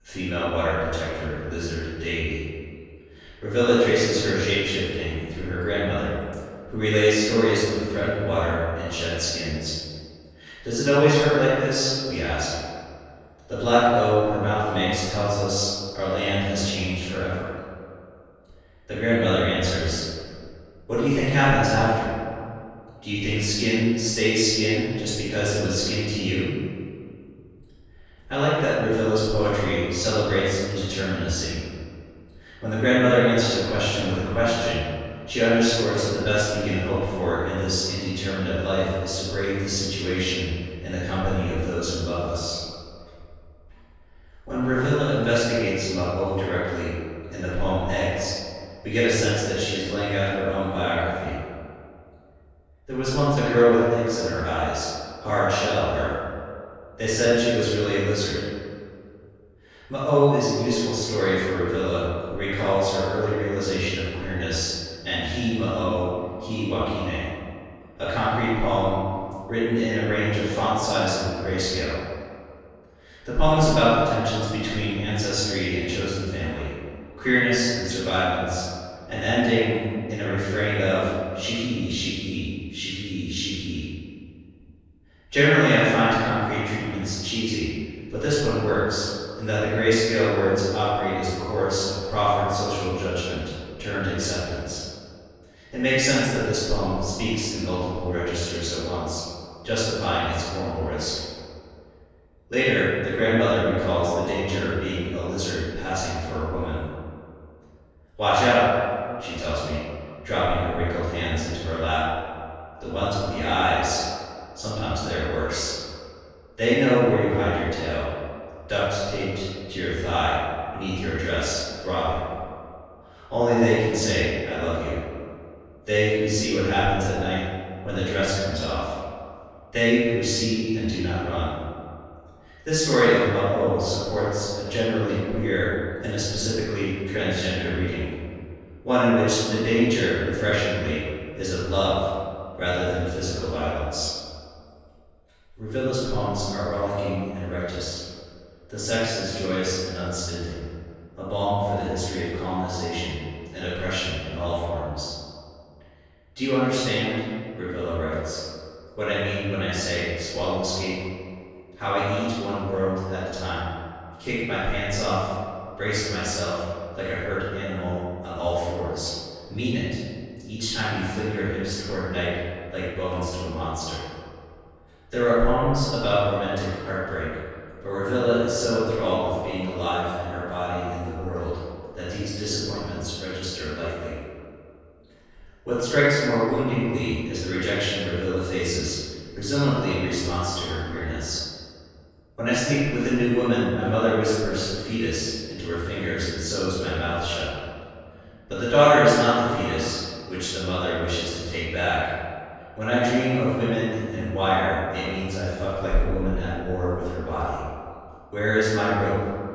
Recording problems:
room echo; strong; dies away in 1.9 s
off-mic speech; far
high frequencies cut off; noticeable; nothing above 8 kHz

